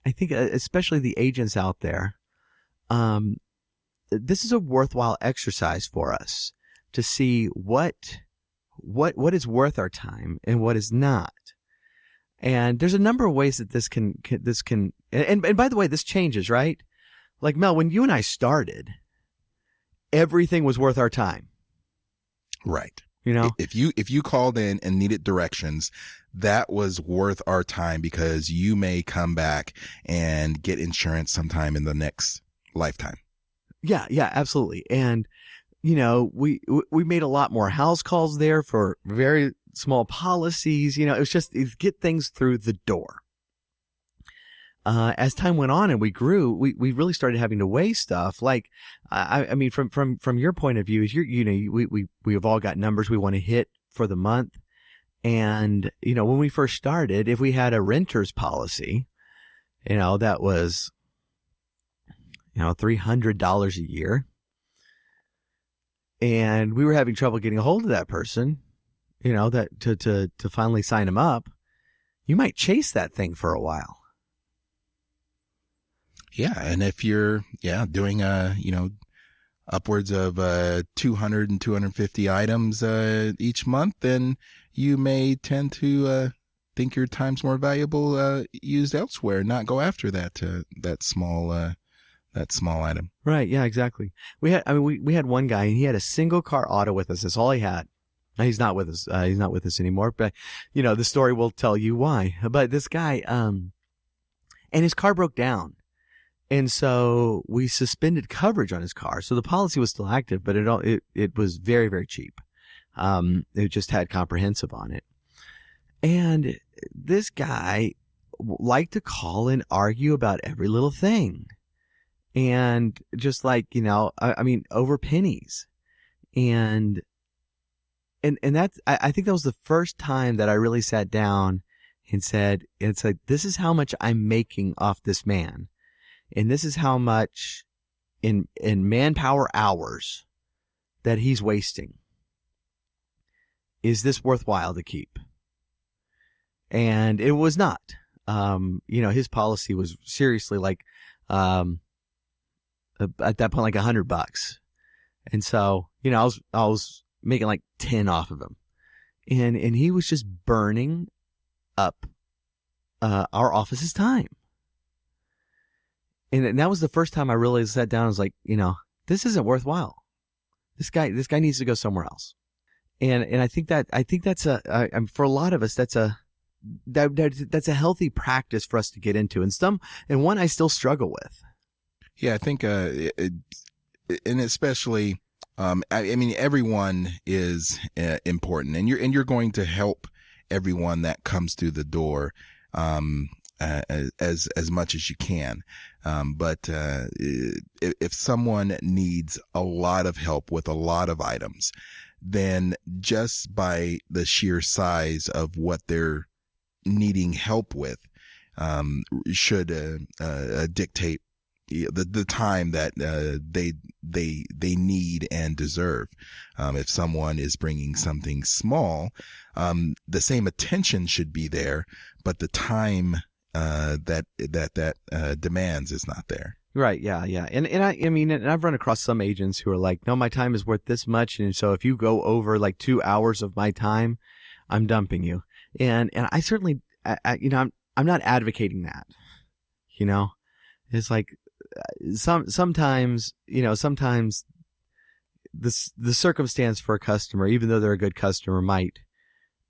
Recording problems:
garbled, watery; slightly; nothing above 7.5 kHz
high frequencies cut off; slight

